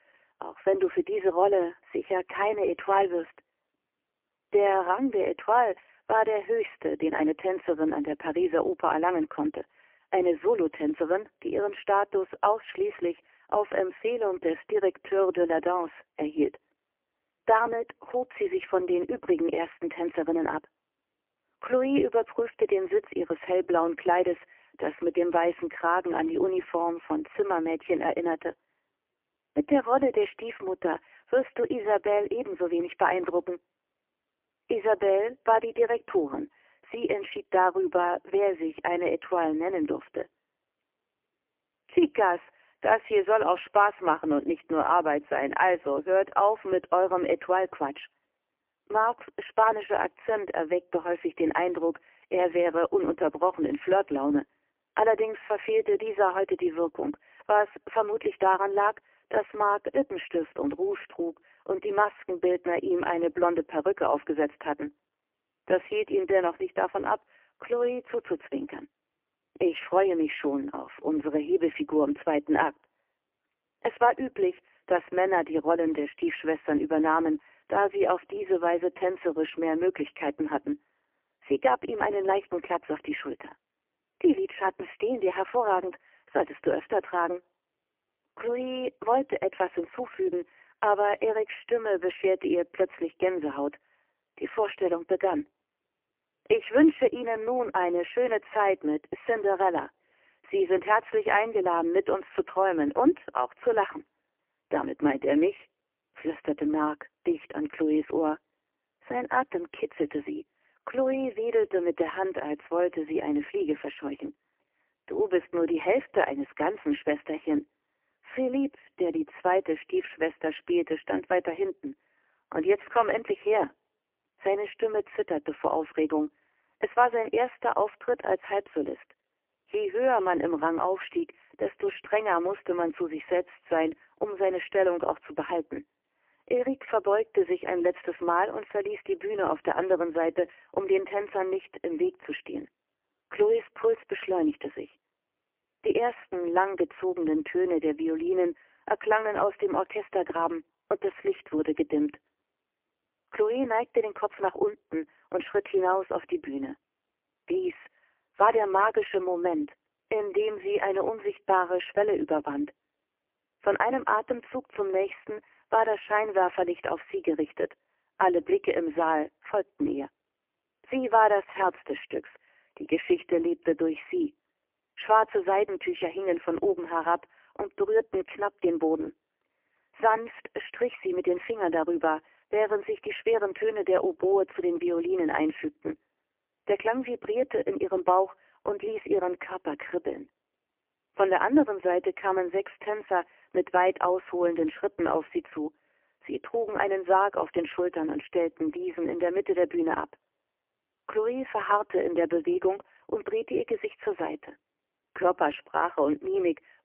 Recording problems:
phone-call audio; poor line; nothing above 3 kHz

